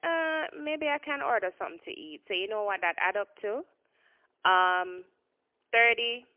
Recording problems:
phone-call audio; poor line; nothing above 3 kHz

